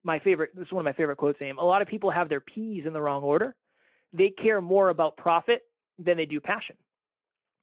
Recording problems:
phone-call audio

